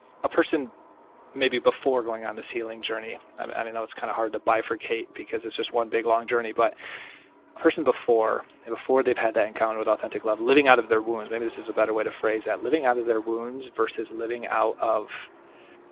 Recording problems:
phone-call audio; nothing above 3.5 kHz
traffic noise; faint; throughout; 25 dB below the speech

